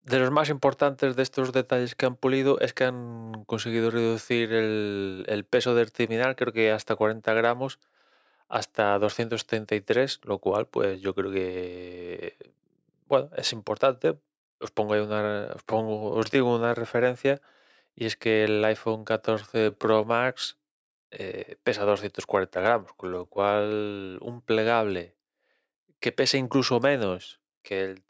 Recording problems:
high frequencies cut off; noticeable; nothing above 8 kHz
uneven, jittery; strongly; from 16 to 24 s

